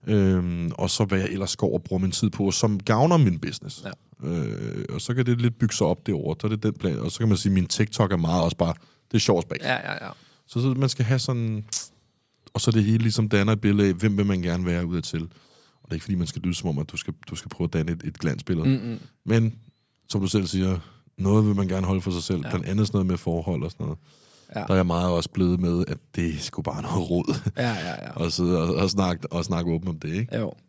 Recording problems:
high frequencies cut off; noticeable; nothing above 8 kHz

